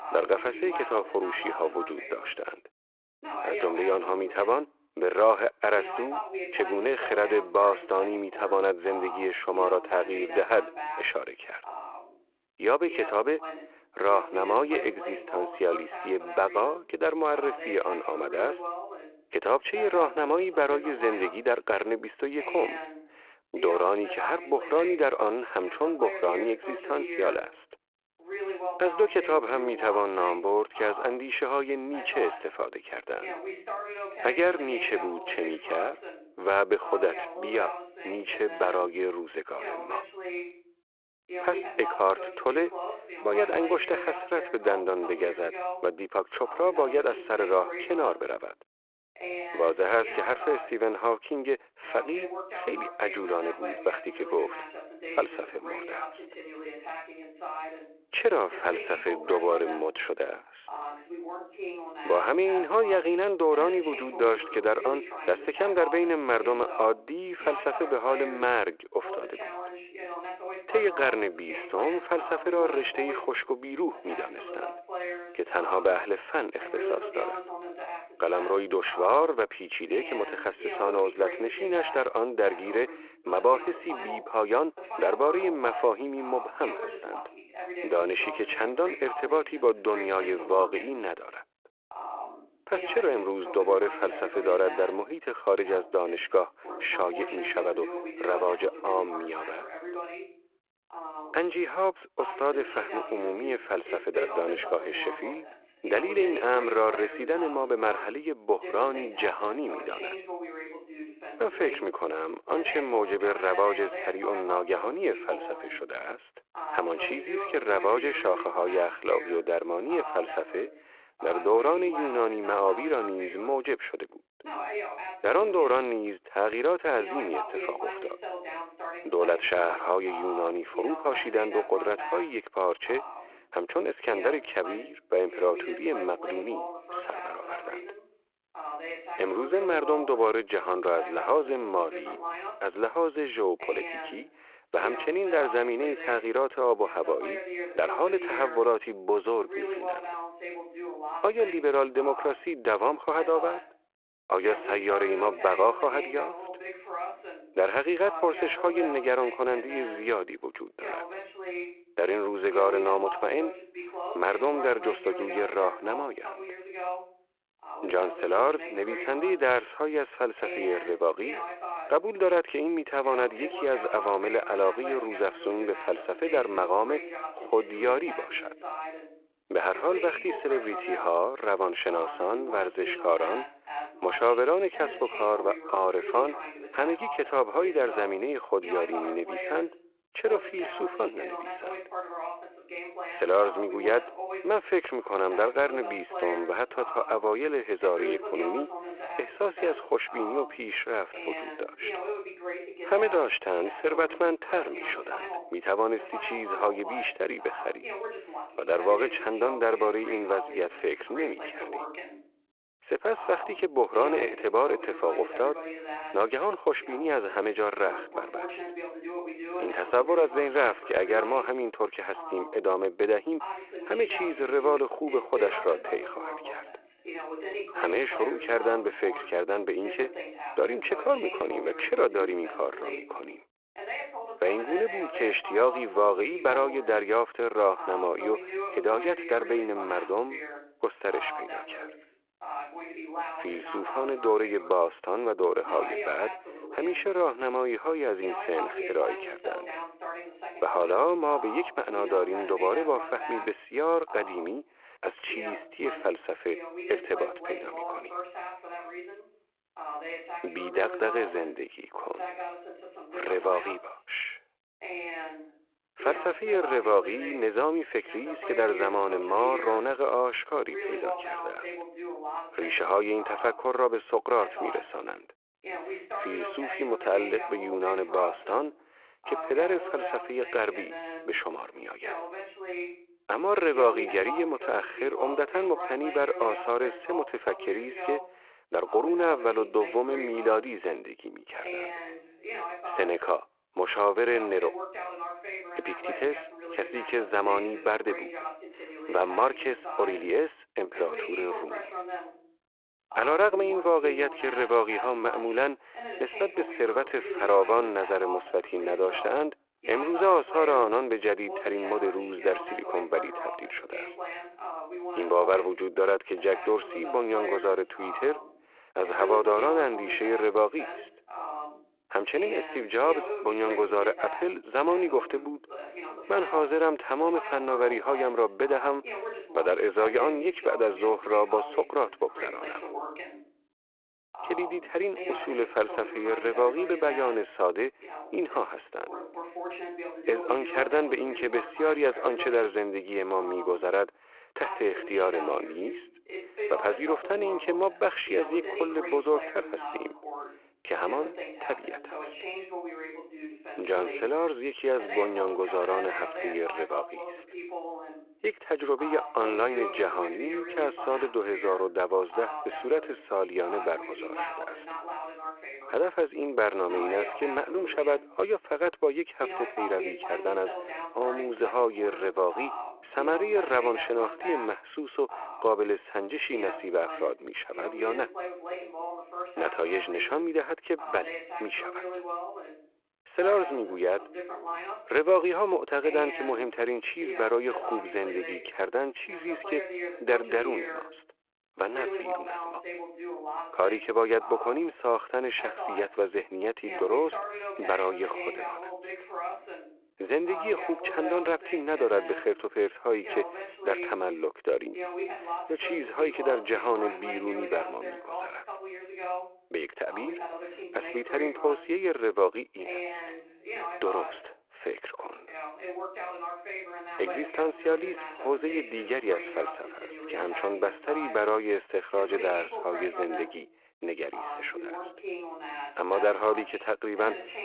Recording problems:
phone-call audio
voice in the background; loud; throughout; 10 dB below the speech

